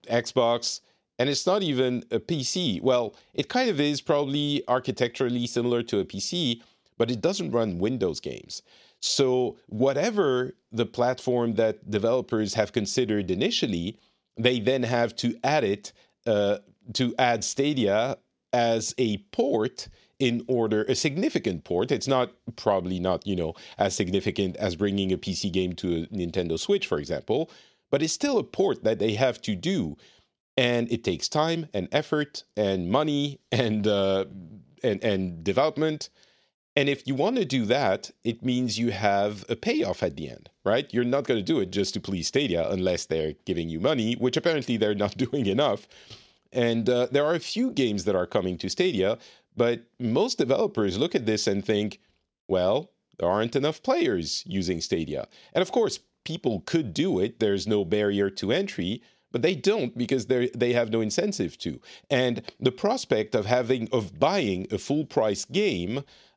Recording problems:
high frequencies cut off; noticeable; nothing above 8 kHz

